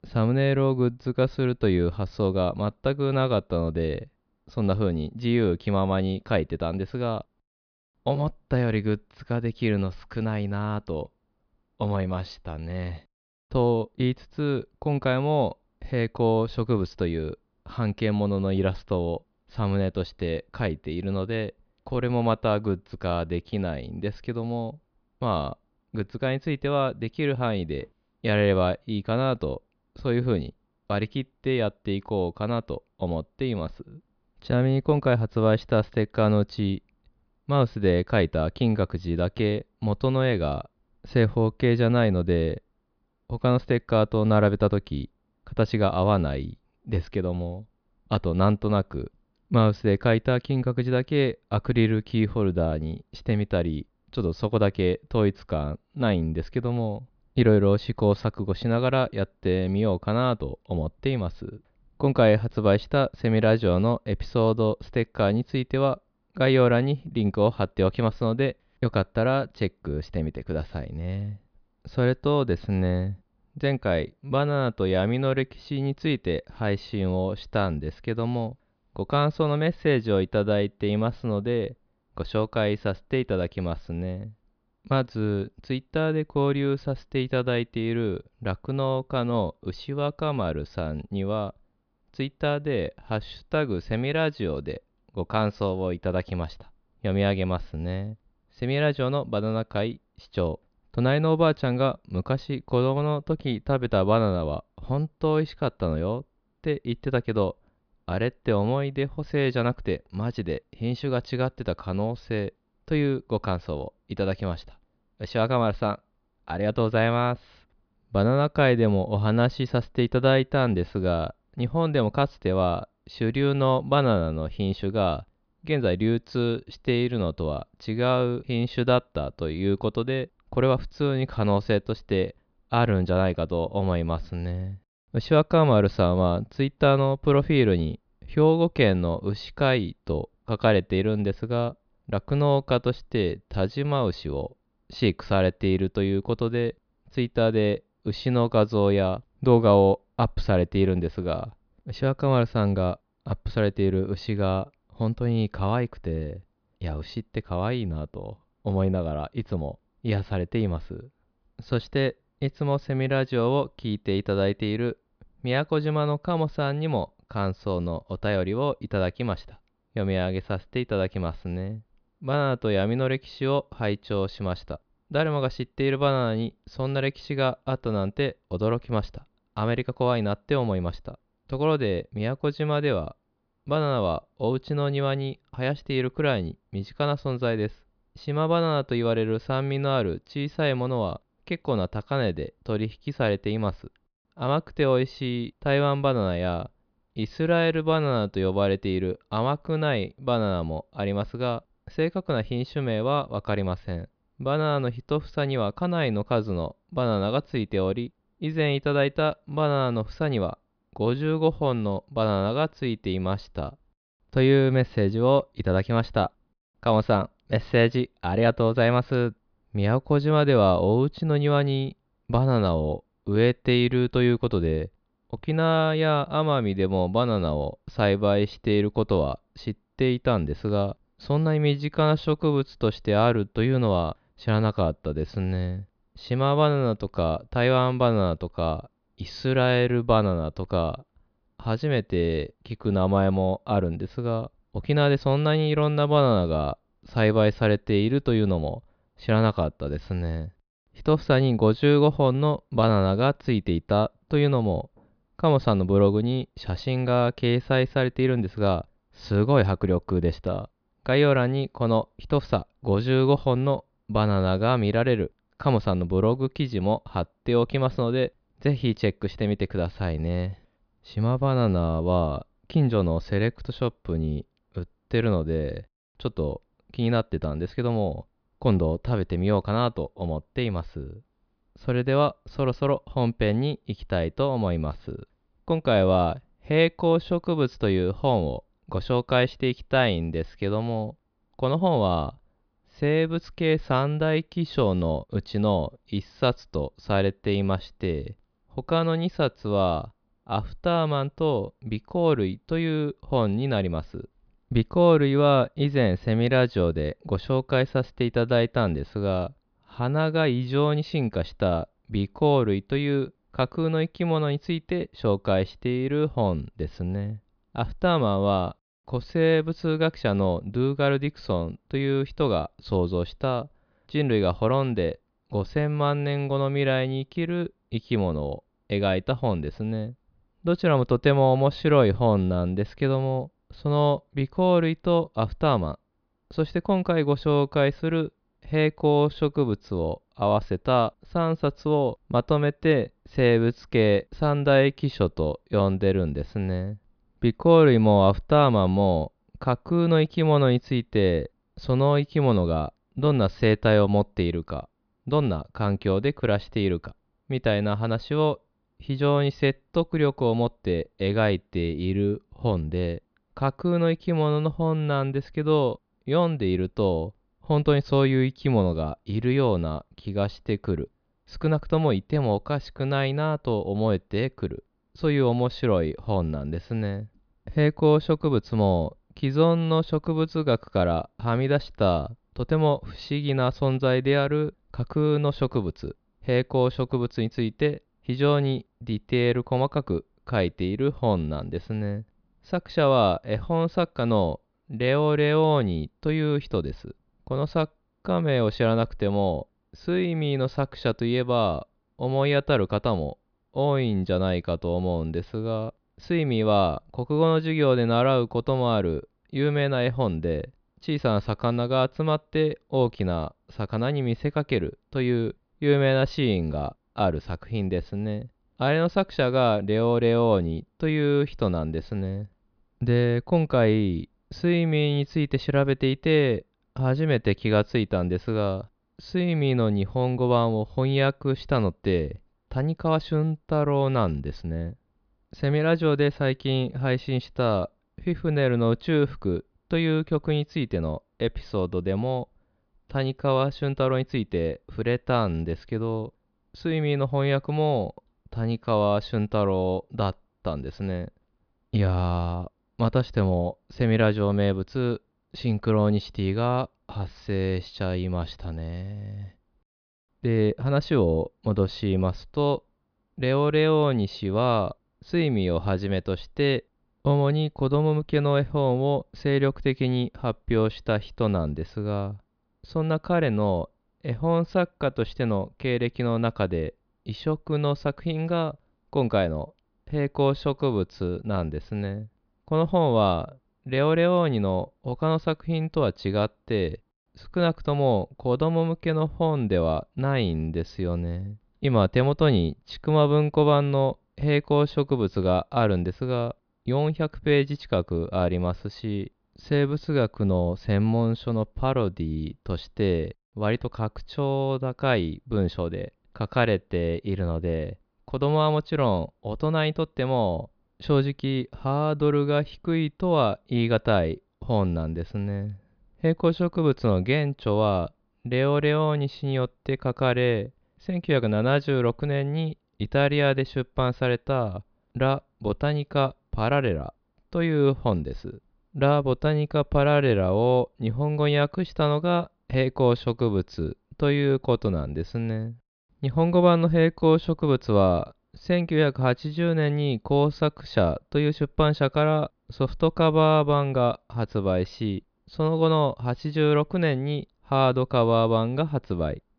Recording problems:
high frequencies cut off; noticeable; nothing above 5.5 kHz

